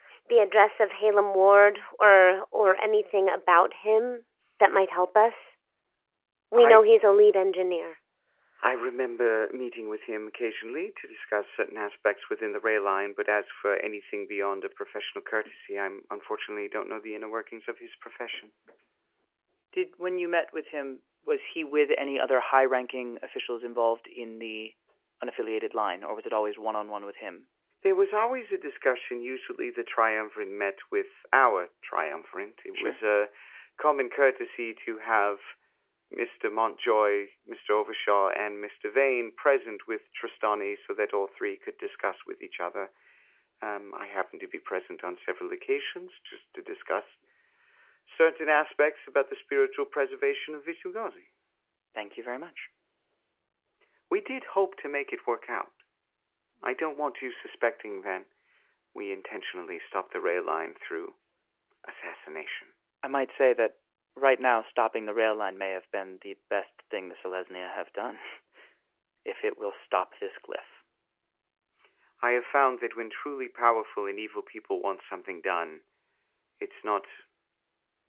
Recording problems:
phone-call audio

